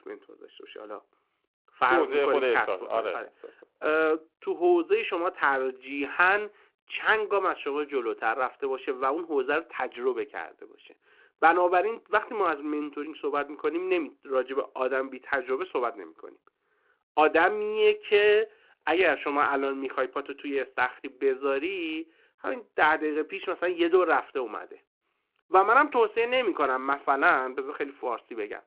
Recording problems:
phone-call audio

